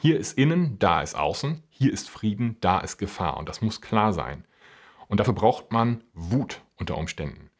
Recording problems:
high frequencies cut off; noticeable; nothing above 8 kHz
uneven, jittery; slightly; from 0.5 to 6.5 s

